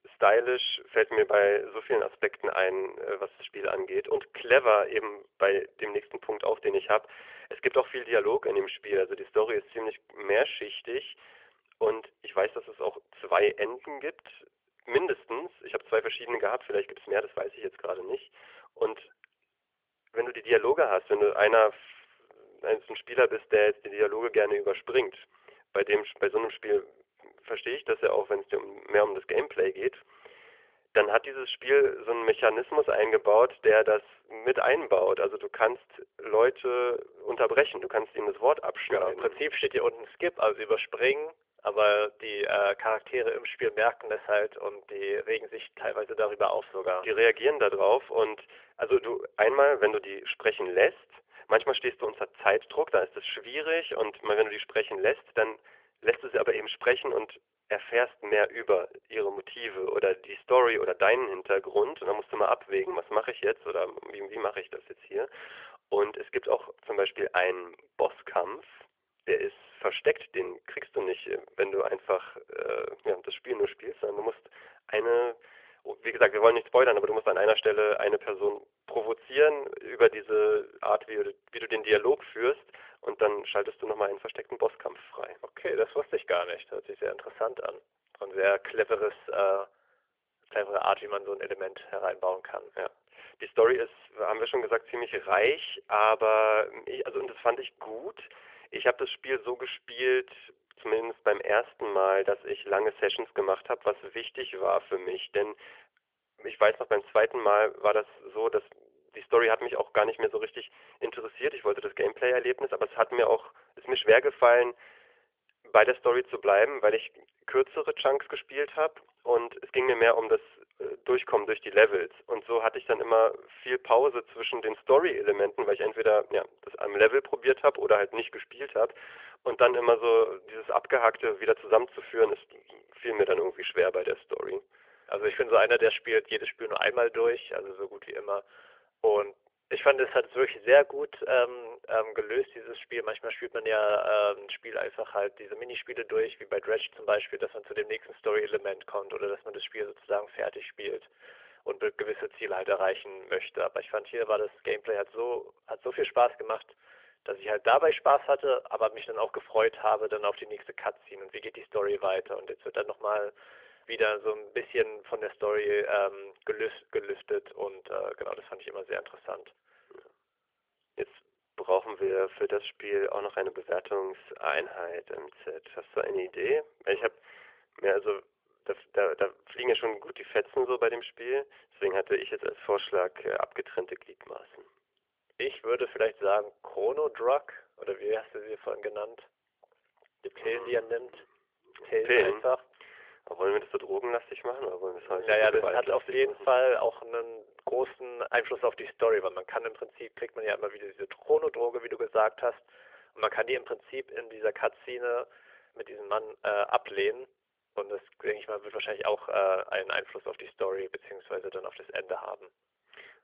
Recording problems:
phone-call audio; nothing above 3.5 kHz

